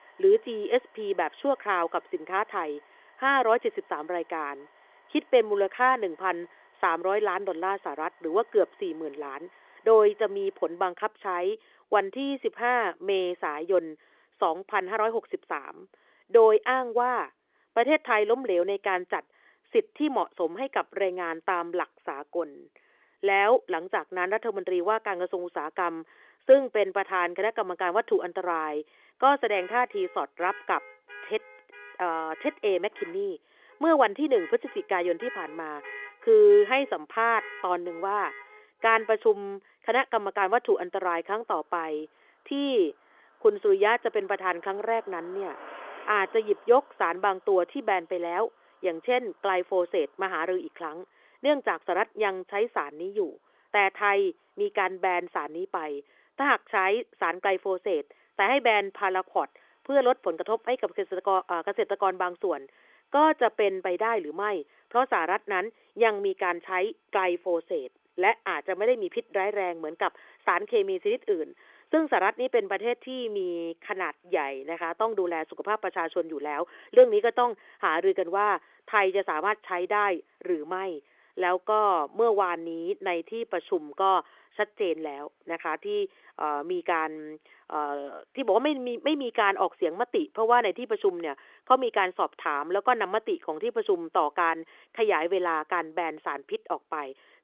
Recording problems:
phone-call audio; nothing above 3.5 kHz
traffic noise; faint; throughout; 20 dB below the speech

